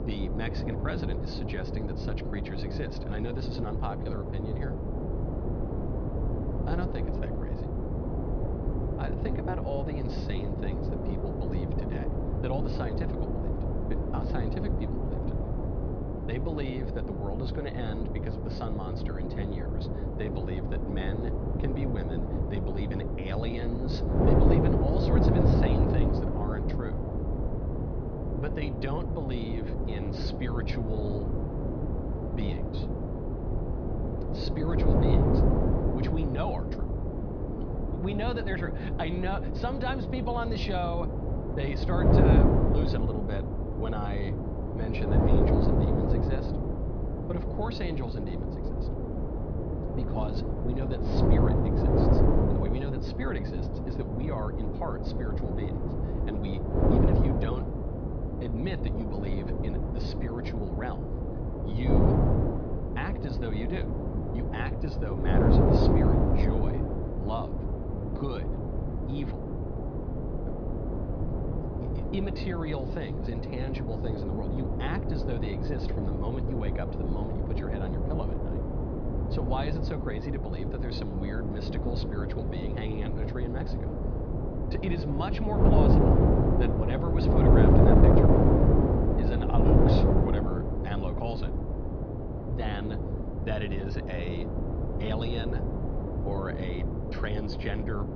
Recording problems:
high frequencies cut off; noticeable; nothing above 5.5 kHz
wind noise on the microphone; heavy; 3 dB above the speech
electrical hum; noticeable; throughout; 50 Hz, 10 dB below the speech

